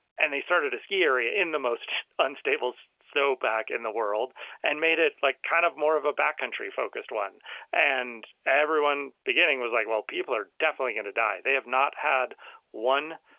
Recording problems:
phone-call audio; nothing above 3 kHz

